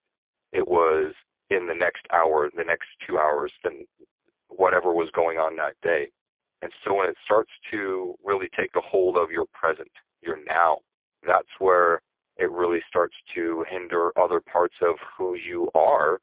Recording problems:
phone-call audio; poor line

